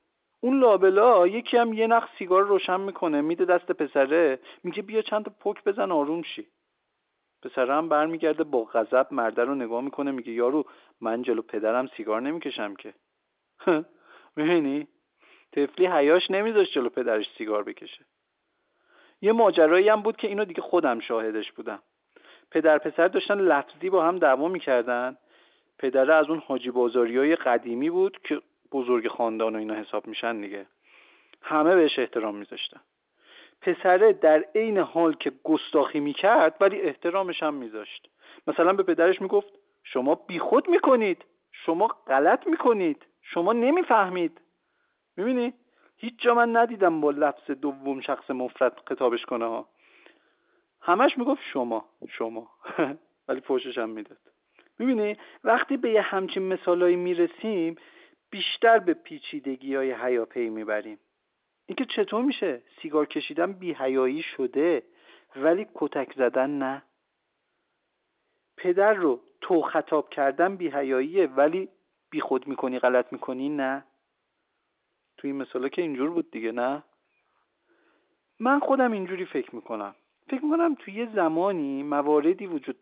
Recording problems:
phone-call audio; nothing above 3.5 kHz

